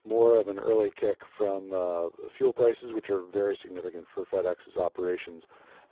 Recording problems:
phone-call audio; poor line; nothing above 8.5 kHz
muffled; very; fading above 2 kHz

